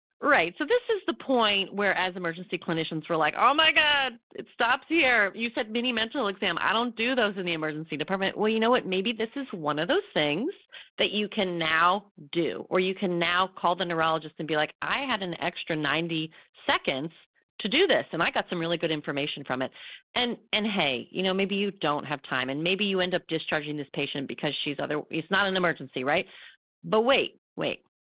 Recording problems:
phone-call audio

